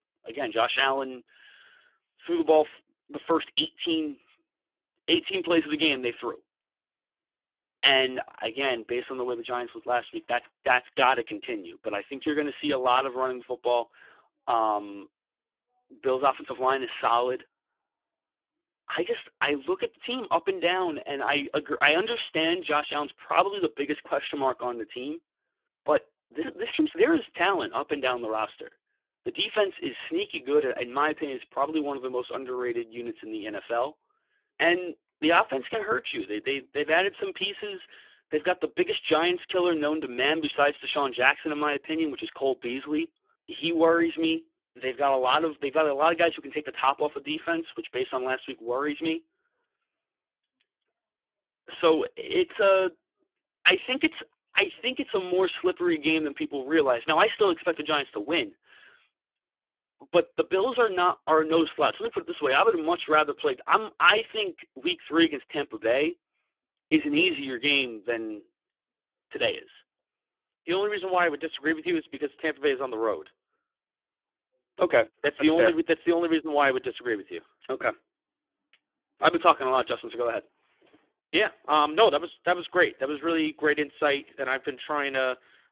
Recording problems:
phone-call audio; poor line; nothing above 3.5 kHz

